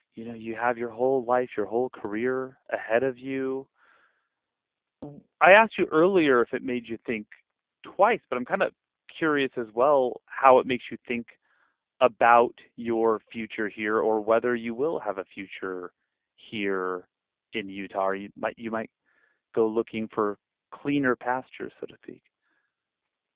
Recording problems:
phone-call audio; poor line; nothing above 3.5 kHz

